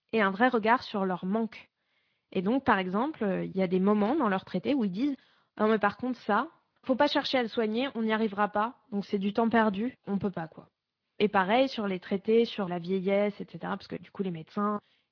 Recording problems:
high frequencies cut off; noticeable; nothing above 5.5 kHz
garbled, watery; slightly

